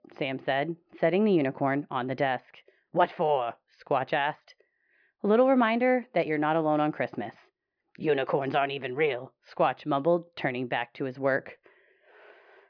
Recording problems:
high frequencies cut off; noticeable; nothing above 5.5 kHz
muffled; very slightly; fading above 2 kHz

